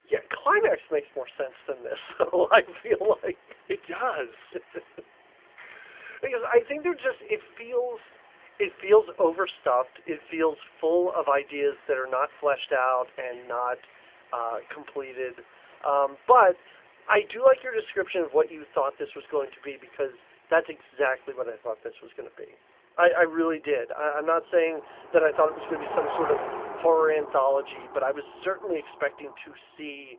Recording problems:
phone-call audio; nothing above 3 kHz
traffic noise; noticeable; throughout; 15 dB below the speech

